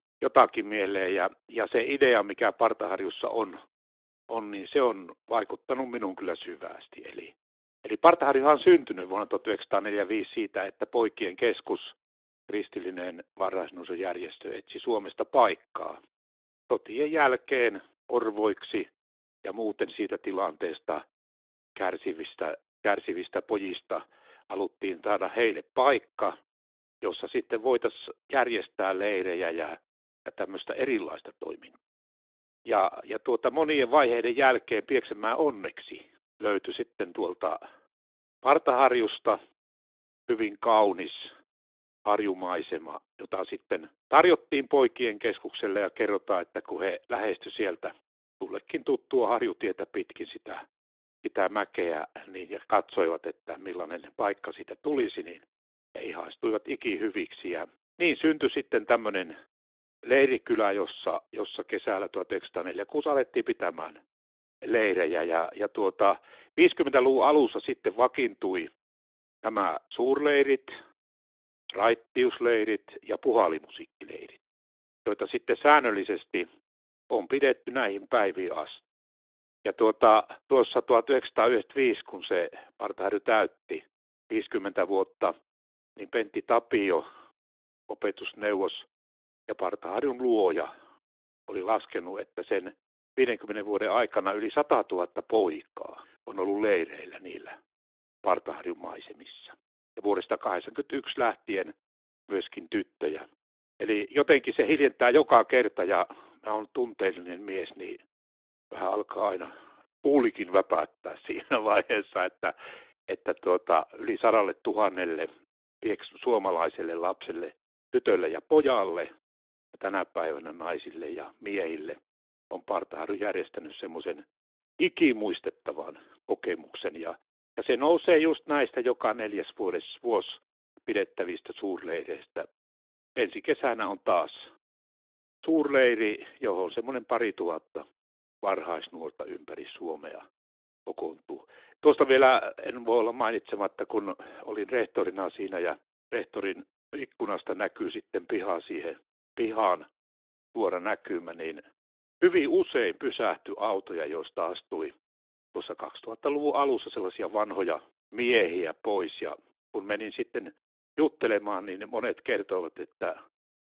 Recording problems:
phone-call audio

